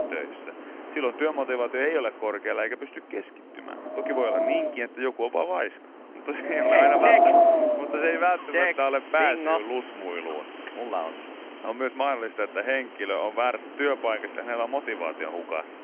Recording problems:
phone-call audio
wind in the background; very loud; throughout; 5 dB above the speech

